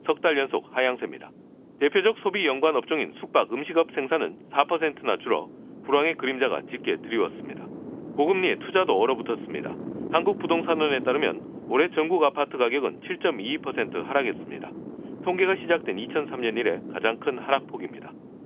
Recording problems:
phone-call audio; nothing above 3.5 kHz
wind noise on the microphone; occasional gusts; 20 dB below the speech

